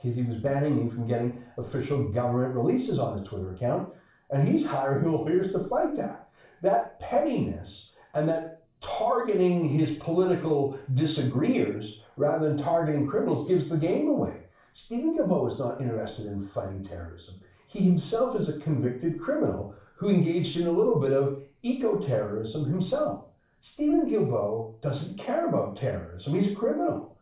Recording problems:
off-mic speech; far
high frequencies cut off; severe; nothing above 4 kHz
room echo; noticeable; dies away in 0.4 s

